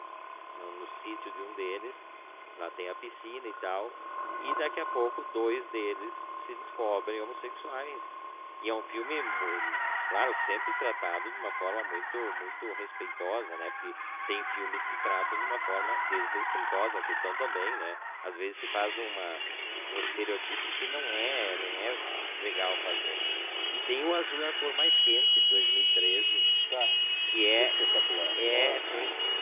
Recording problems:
phone-call audio; nothing above 3.5 kHz
traffic noise; very loud; throughout; 8 dB above the speech

